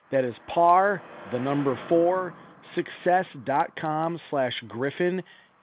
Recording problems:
phone-call audio
traffic noise; noticeable; throughout; 20 dB below the speech

